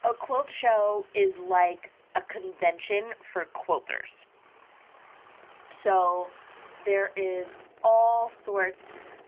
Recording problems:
phone-call audio; nothing above 3.5 kHz
traffic noise; faint; throughout; 25 dB below the speech

